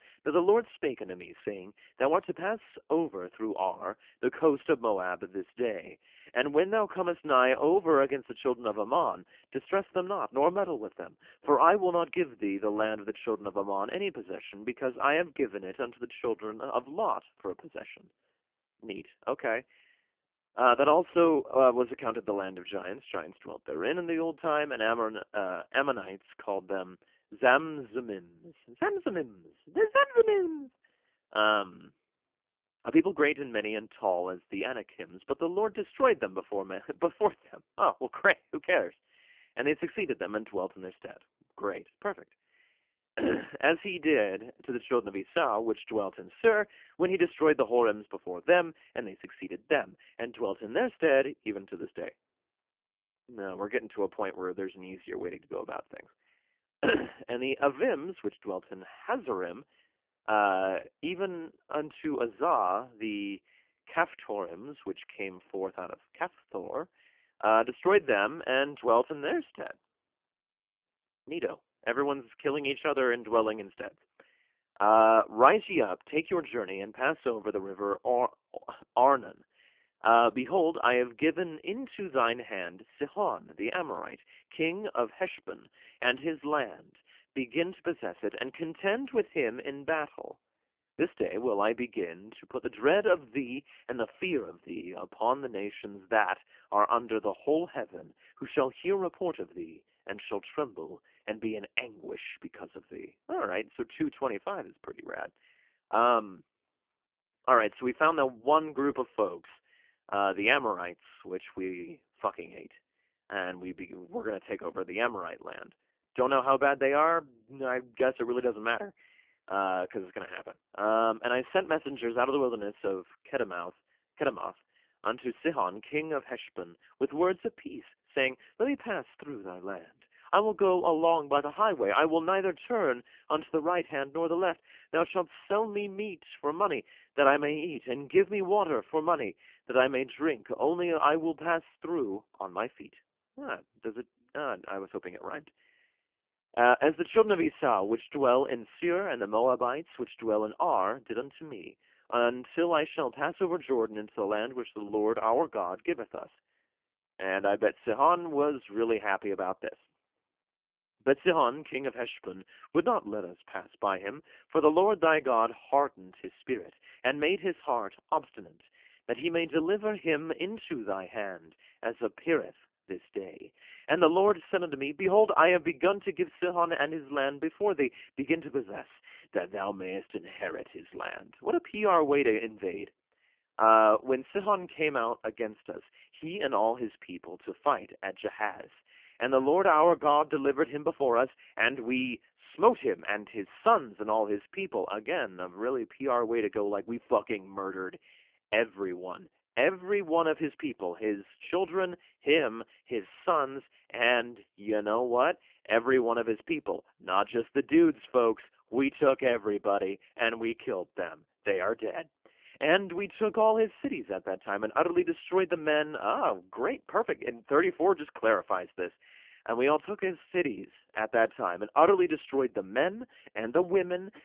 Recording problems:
phone-call audio; poor line; nothing above 3 kHz

